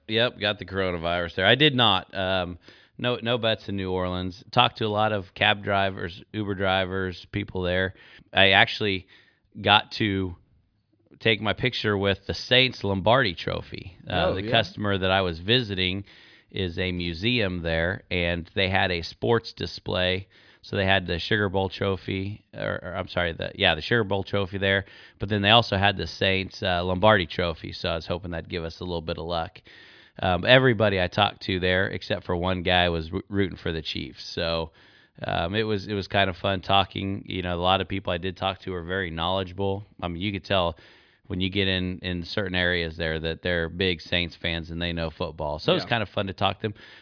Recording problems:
high frequencies cut off; noticeable; nothing above 5.5 kHz

